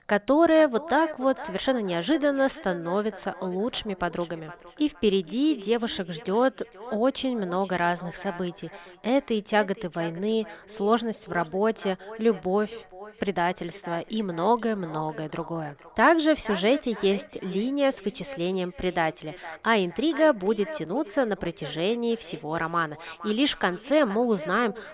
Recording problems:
high frequencies cut off; severe; nothing above 4 kHz
echo of what is said; noticeable; throughout; 460 ms later, 15 dB below the speech

